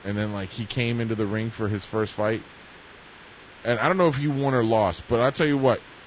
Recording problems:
garbled, watery; badly
high frequencies cut off; severe; nothing above 4 kHz
hiss; faint; throughout; 20 dB below the speech

